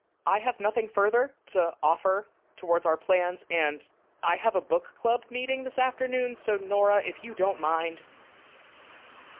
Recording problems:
phone-call audio; poor line; nothing above 3 kHz
traffic noise; faint; throughout; 25 dB below the speech

